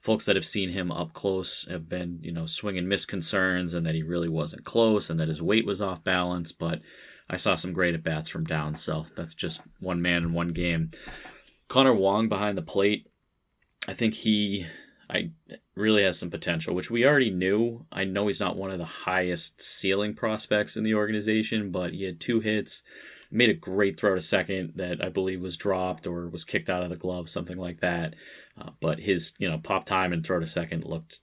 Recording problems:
high frequencies cut off; severe; nothing above 4 kHz

